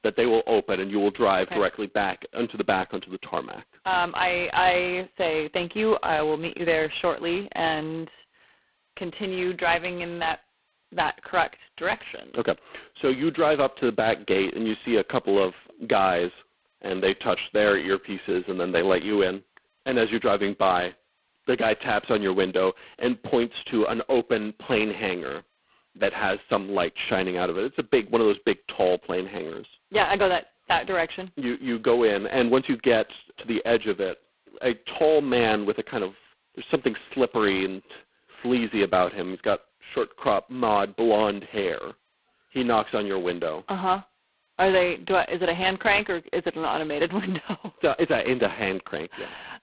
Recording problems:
phone-call audio; poor line; nothing above 4 kHz

